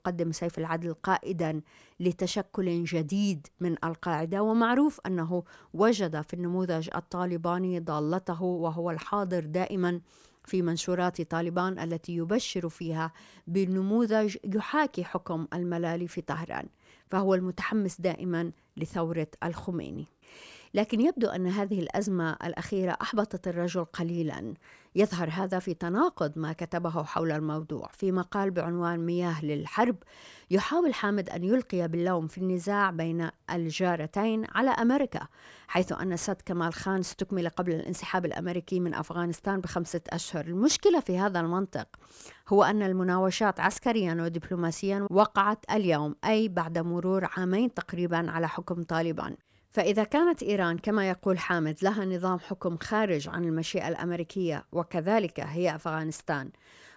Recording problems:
high frequencies cut off; noticeable; nothing above 8 kHz

